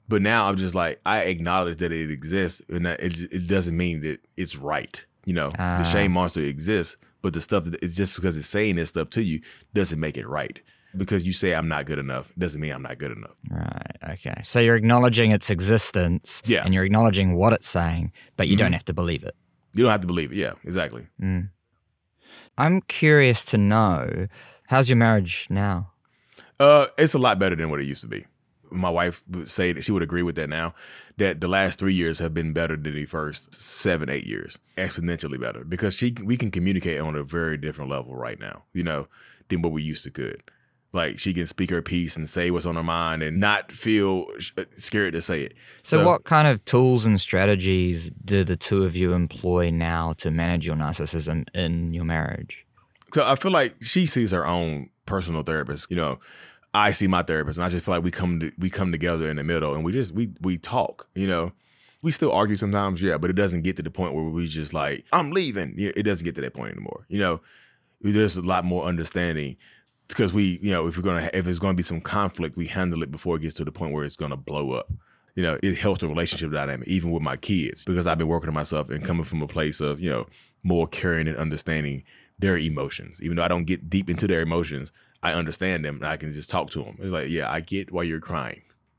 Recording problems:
high frequencies cut off; severe; nothing above 4 kHz

